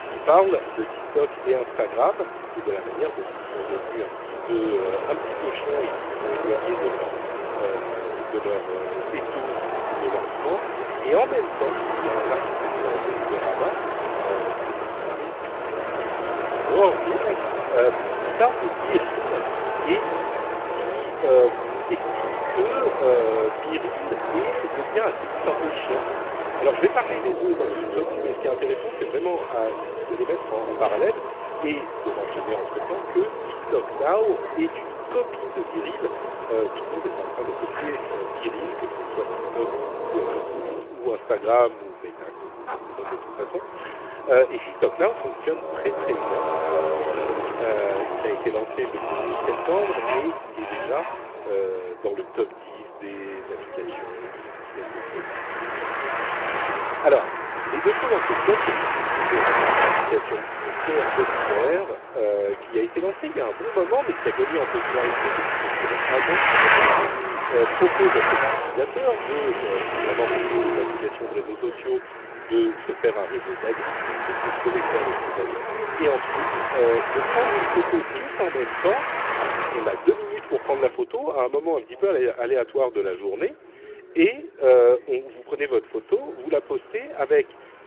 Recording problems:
phone-call audio
traffic noise; loud; throughout; 1 dB below the speech
background chatter; faint; throughout; 4 voices, 20 dB below the speech

